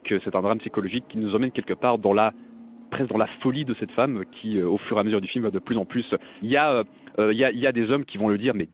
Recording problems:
phone-call audio; nothing above 3.5 kHz
traffic noise; faint; throughout; 25 dB below the speech

